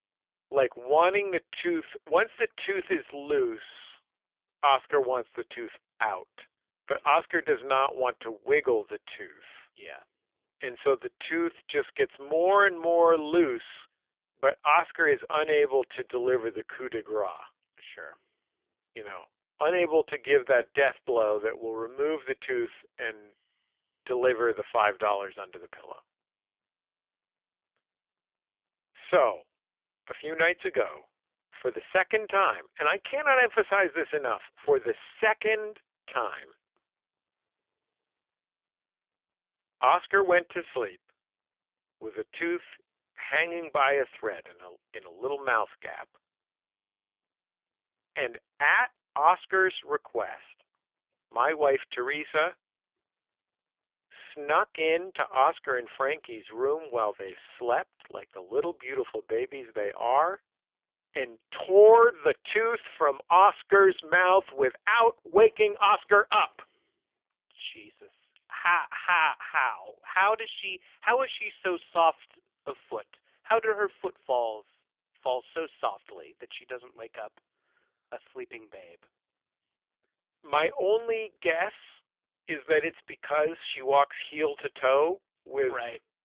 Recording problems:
phone-call audio; poor line; nothing above 3.5 kHz

